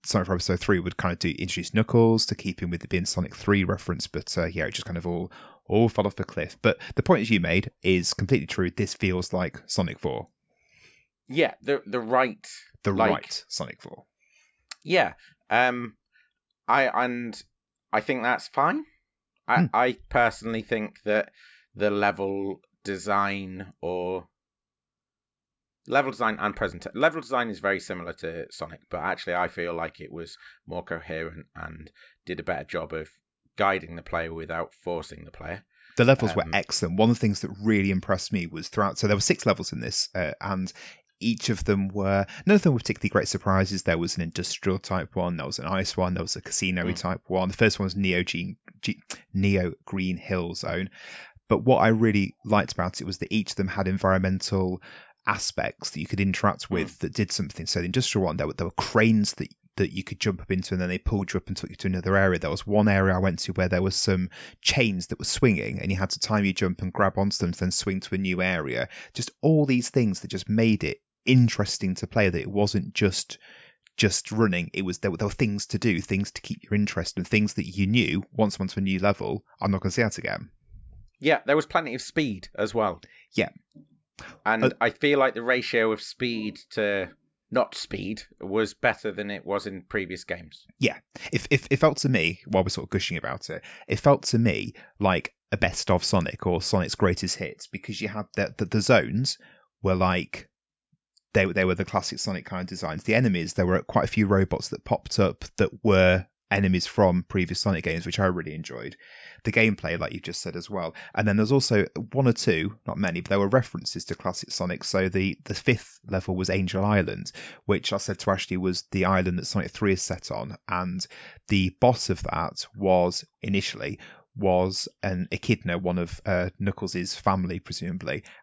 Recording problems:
high frequencies cut off; noticeable; nothing above 8 kHz

